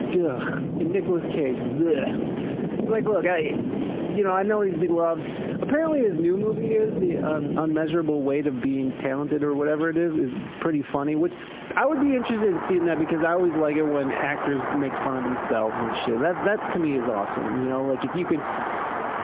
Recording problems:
phone-call audio; poor line; nothing above 3.5 kHz
squashed, flat; somewhat, background pumping
rain or running water; loud; throughout; 6 dB below the speech

